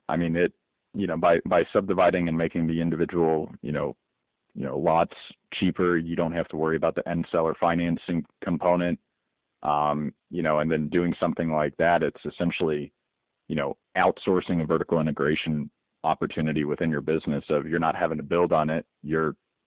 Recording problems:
phone-call audio
distortion; slight; 3% of the sound clipped

